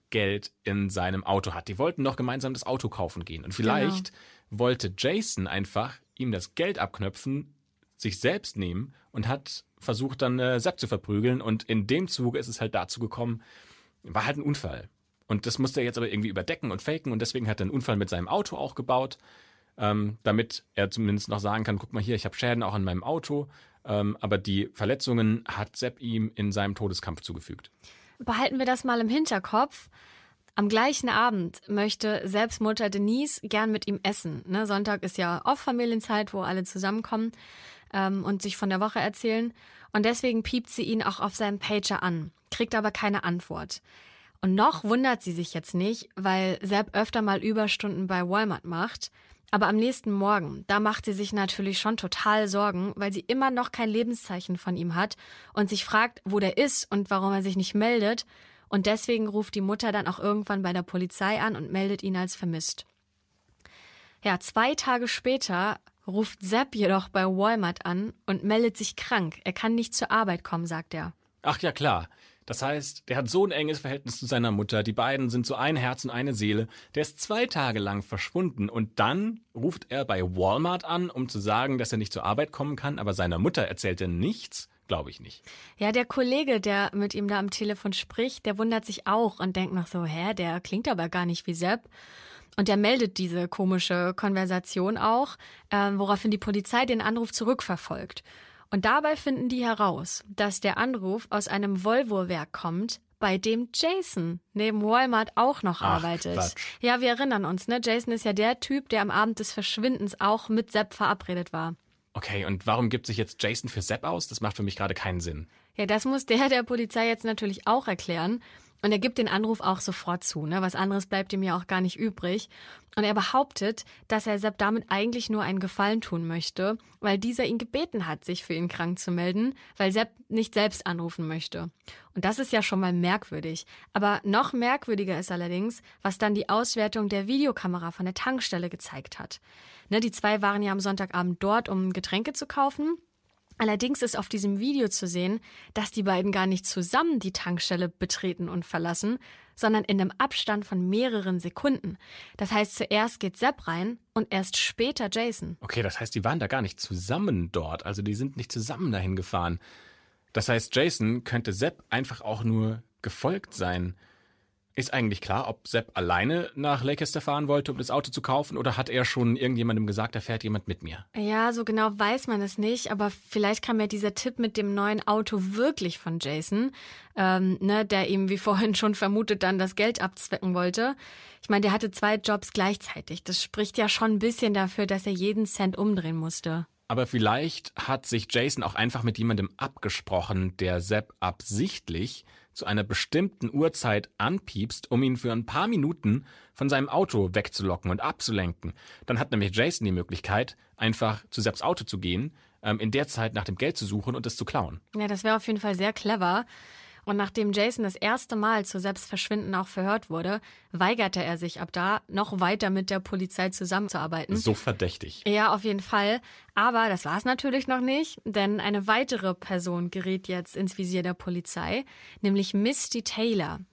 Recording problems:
high frequencies cut off; noticeable; nothing above 8 kHz

